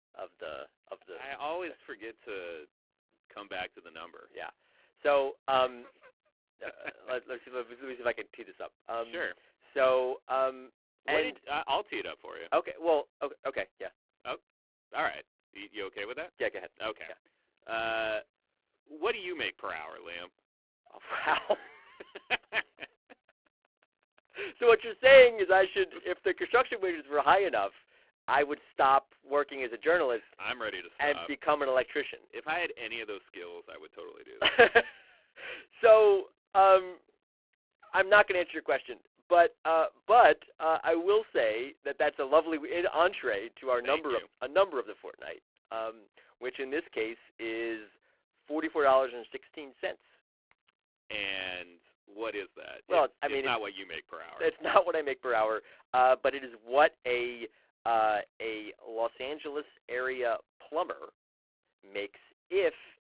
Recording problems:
phone-call audio; poor line

